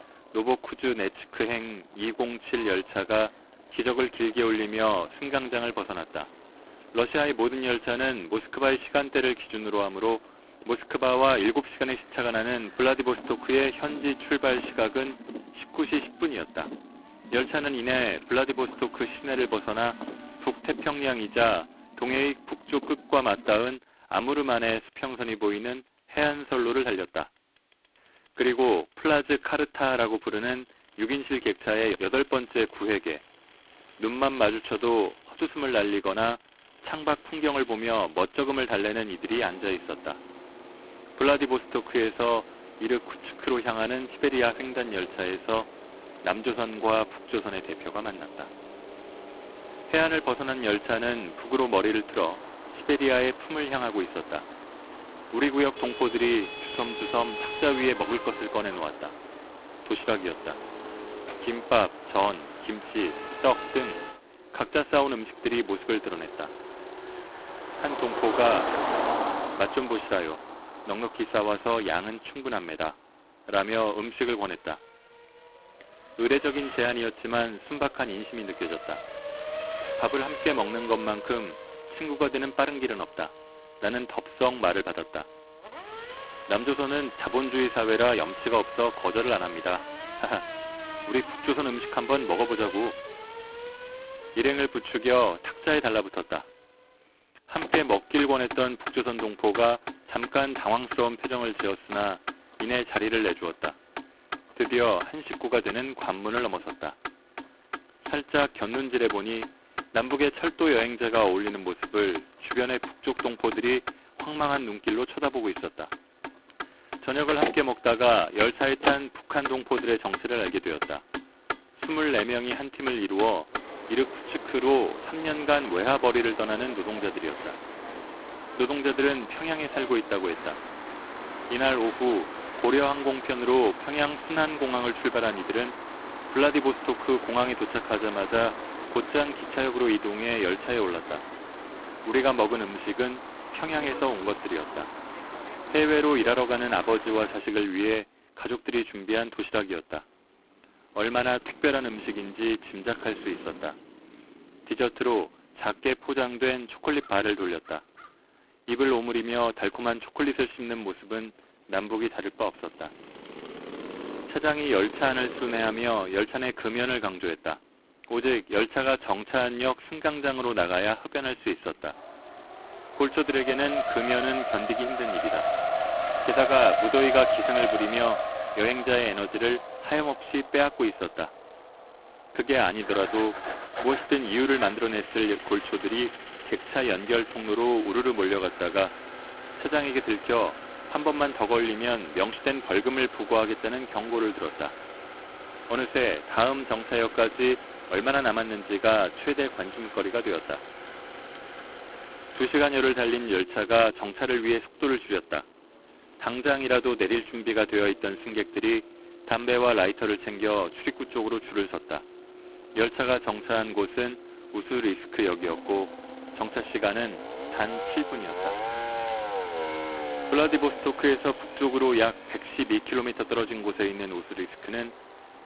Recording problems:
phone-call audio; poor line; nothing above 4 kHz
traffic noise; loud; throughout; 10 dB below the speech

